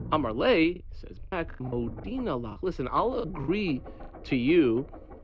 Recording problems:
muffled; slightly; fading above 3 kHz
high frequencies cut off; slight; nothing above 8 kHz
low rumble; noticeable; throughout; 20 dB below the speech
choppy; very; 9% of the speech affected

